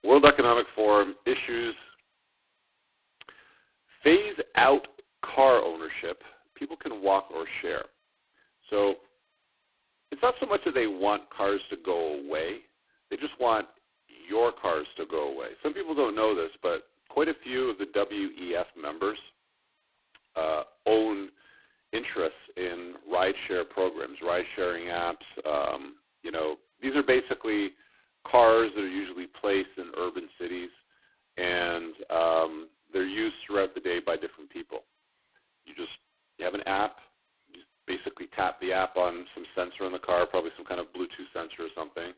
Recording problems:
phone-call audio; poor line; nothing above 4 kHz

